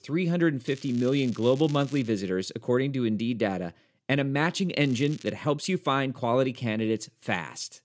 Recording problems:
high frequencies cut off; noticeable; nothing above 8 kHz
crackling; faint; from 0.5 to 2 s and at 5 s; 20 dB below the speech

